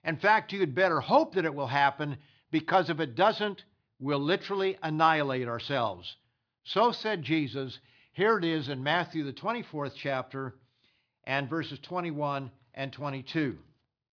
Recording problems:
high frequencies cut off; noticeable; nothing above 5.5 kHz

